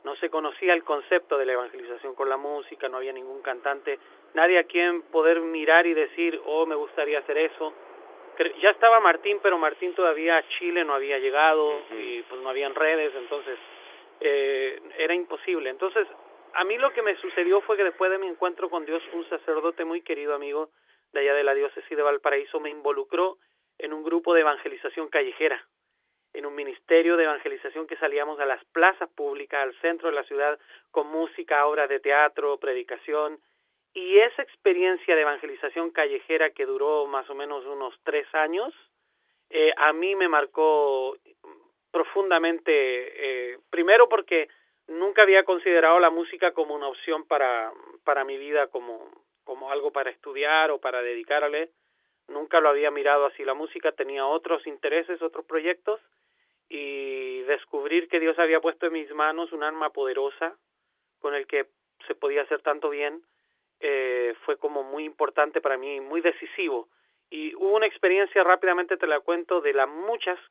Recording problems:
phone-call audio; nothing above 3.5 kHz
wind in the background; faint; until 20 s; 25 dB below the speech

